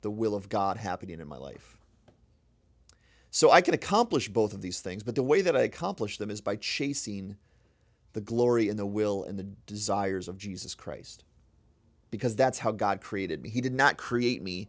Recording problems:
high frequencies cut off; noticeable; nothing above 8 kHz

